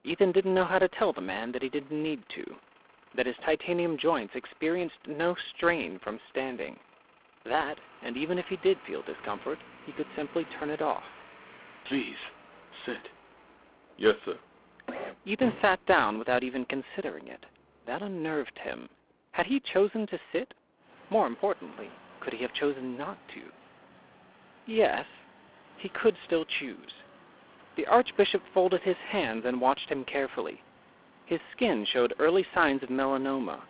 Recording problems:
phone-call audio; poor line; nothing above 3.5 kHz
traffic noise; faint; throughout; 25 dB below the speech

